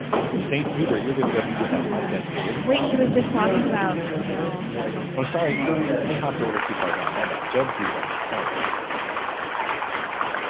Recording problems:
phone-call audio; poor line; nothing above 3.5 kHz
crowd noise; very loud; throughout; 1 dB above the speech

